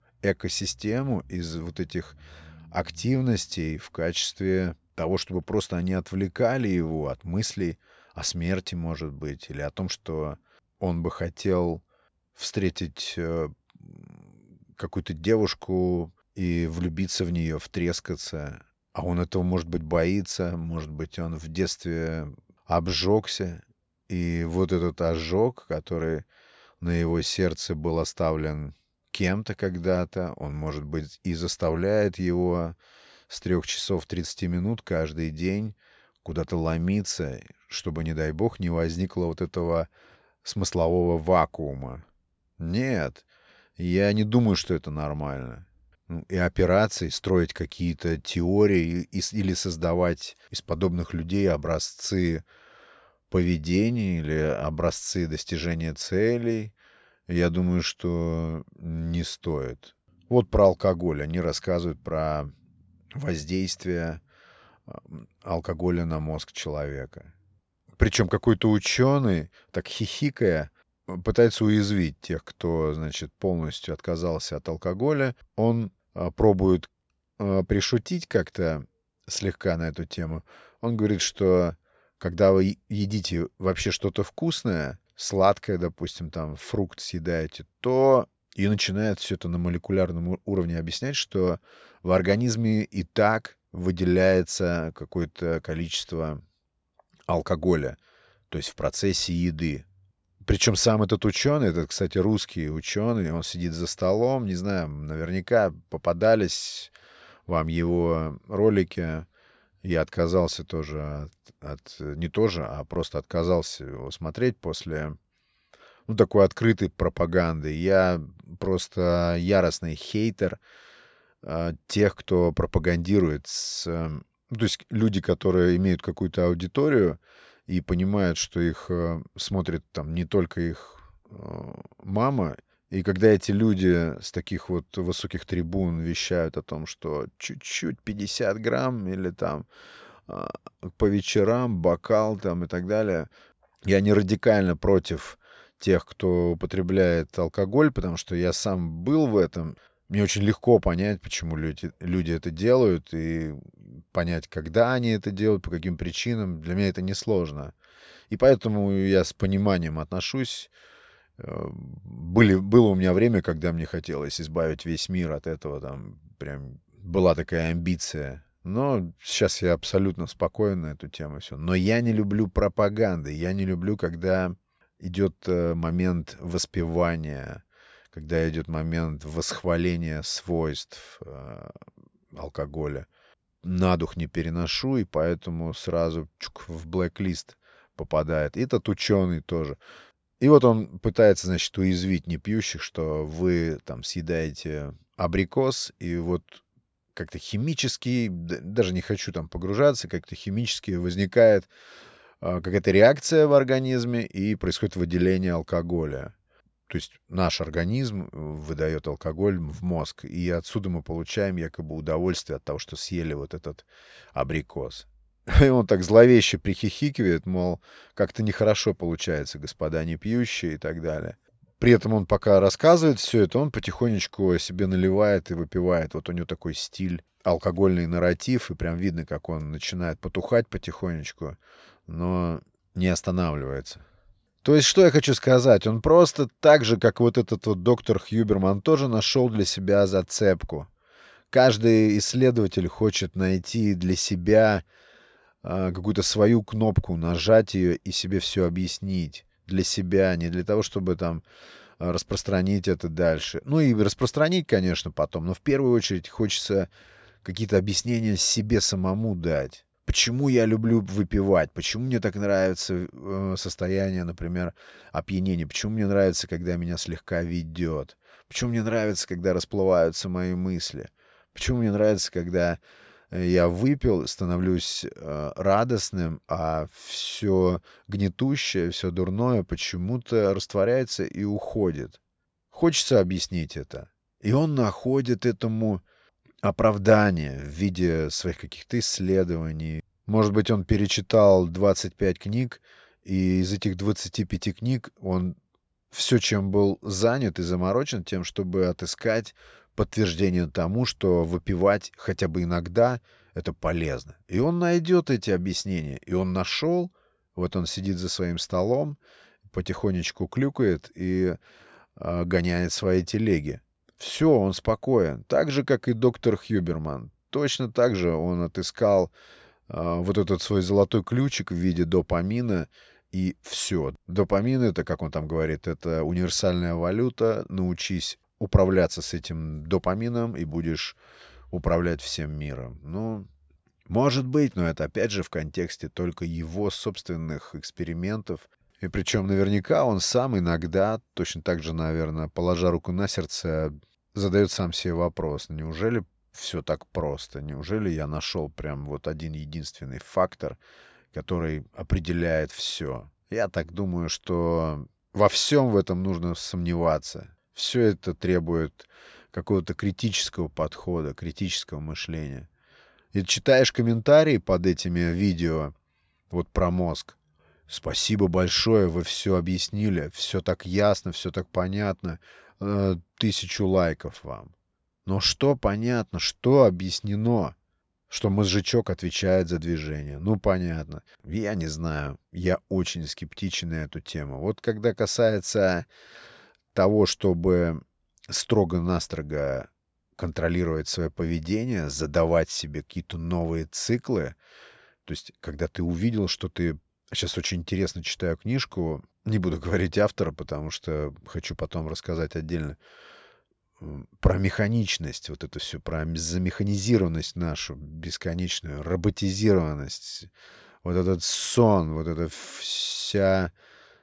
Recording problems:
high frequencies cut off; noticeable; nothing above 8 kHz

